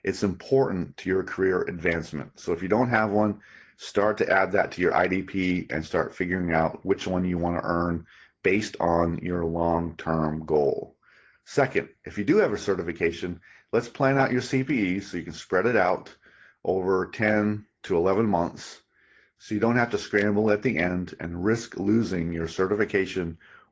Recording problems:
high frequencies cut off; noticeable; nothing above 7.5 kHz
garbled, watery; slightly

